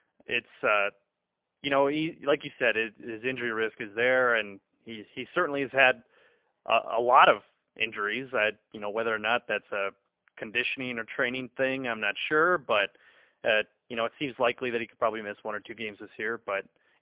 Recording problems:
phone-call audio; poor line; nothing above 3 kHz

